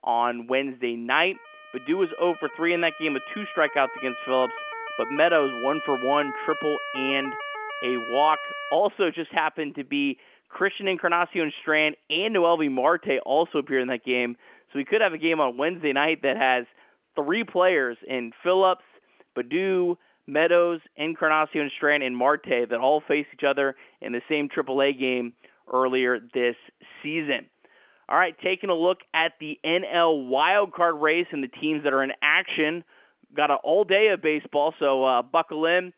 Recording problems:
phone-call audio; nothing above 3.5 kHz
siren; noticeable; from 1.5 to 9 s; peak 8 dB below the speech

